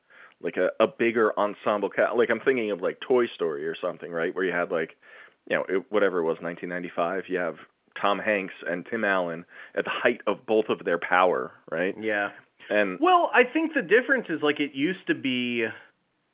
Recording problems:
phone-call audio; nothing above 3.5 kHz

